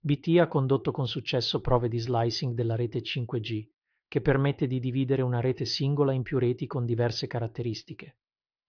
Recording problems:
high frequencies cut off; noticeable; nothing above 5.5 kHz

